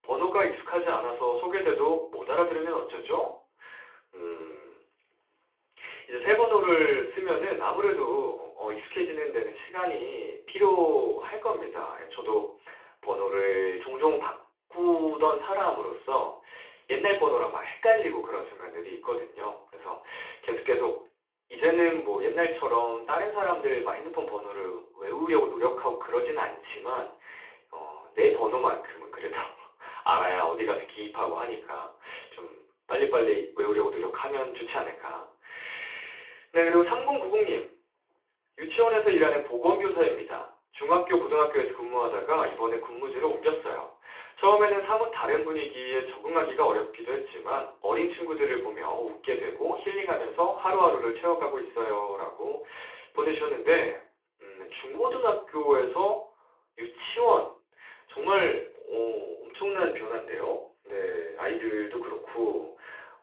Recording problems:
off-mic speech; far
room echo; slight; dies away in 0.3 s
phone-call audio

